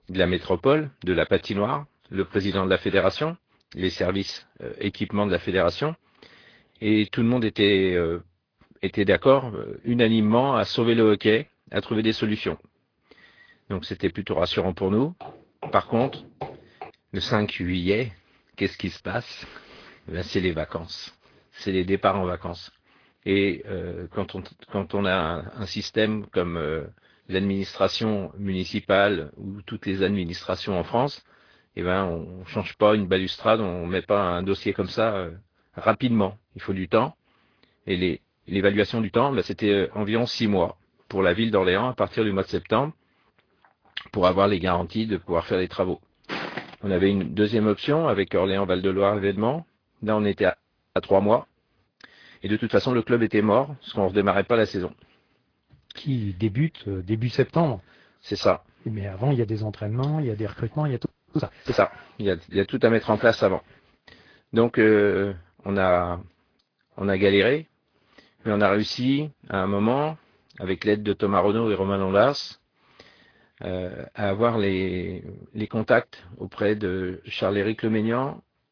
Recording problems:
high frequencies cut off; noticeable; nothing above 5 kHz
garbled, watery; slightly
footsteps; faint; from 15 to 17 s; peak 10 dB below the speech
audio freezing; at 38 s, at 51 s and at 1:01
footsteps; noticeable; at 46 s; peak 6 dB below the speech

